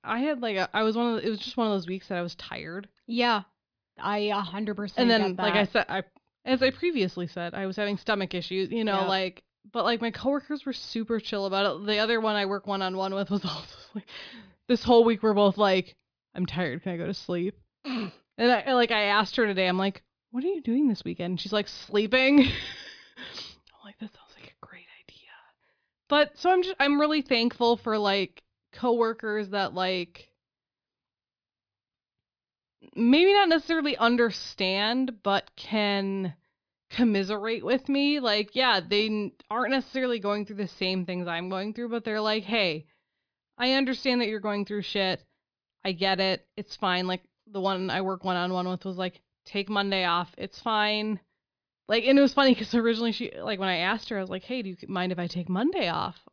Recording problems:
high frequencies cut off; noticeable; nothing above 5.5 kHz

